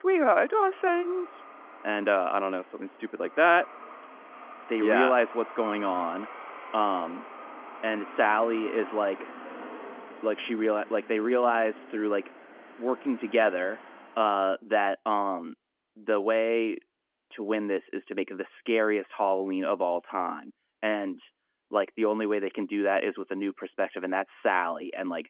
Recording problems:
phone-call audio
traffic noise; noticeable; until 14 s; 15 dB below the speech

